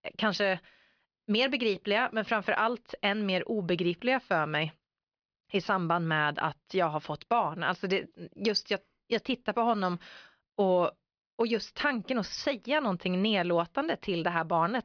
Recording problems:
high frequencies cut off; noticeable; nothing above 5.5 kHz

